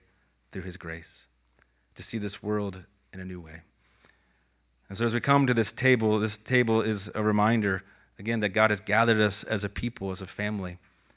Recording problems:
high frequencies cut off; severe; nothing above 4 kHz

